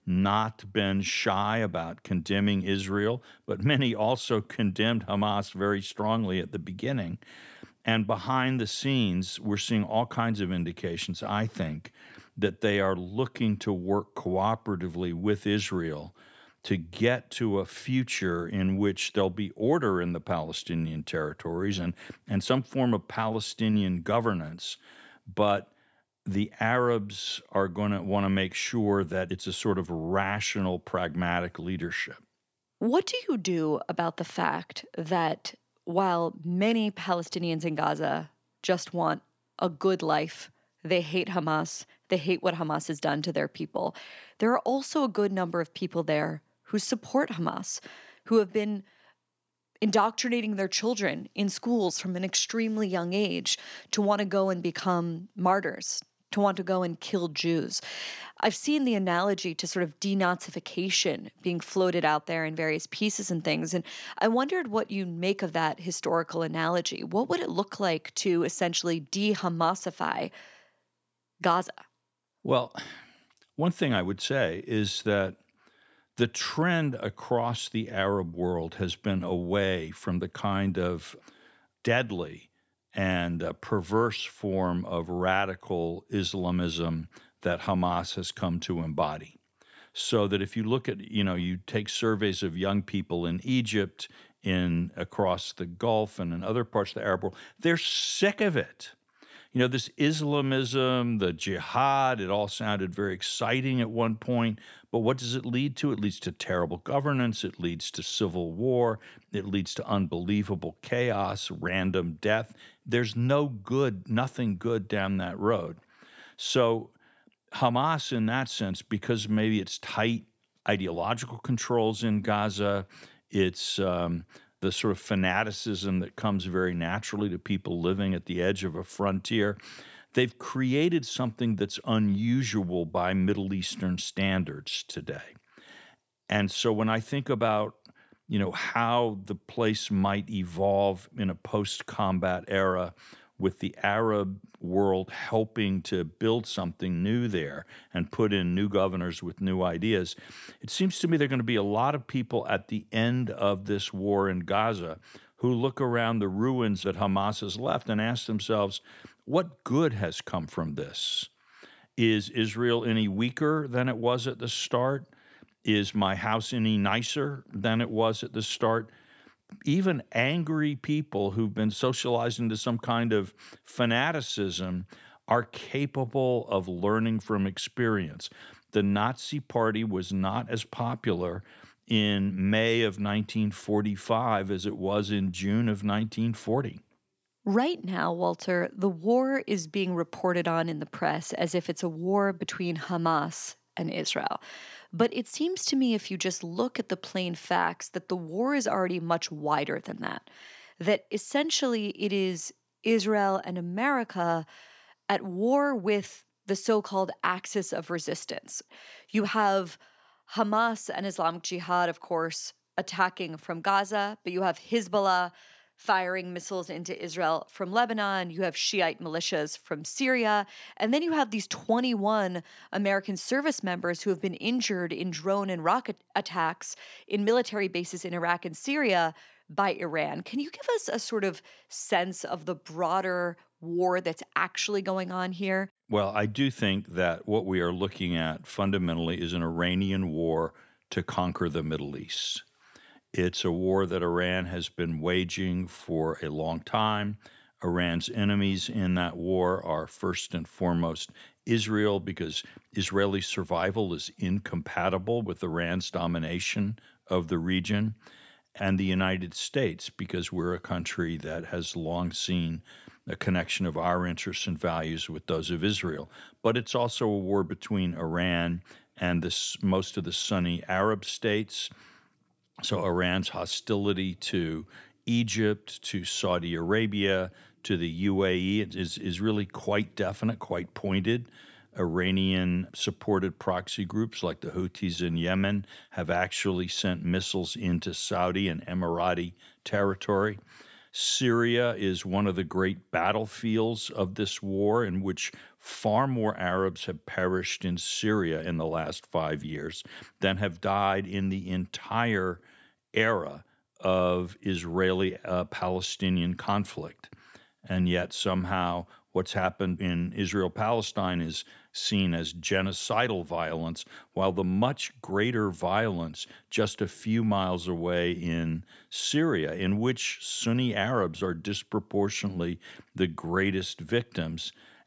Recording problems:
high frequencies cut off; noticeable; nothing above 8 kHz

